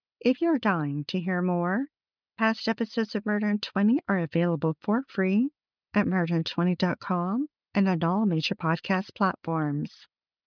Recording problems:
high frequencies cut off; noticeable; nothing above 5.5 kHz

